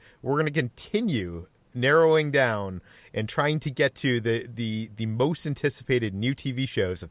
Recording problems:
high frequencies cut off; severe; nothing above 4 kHz

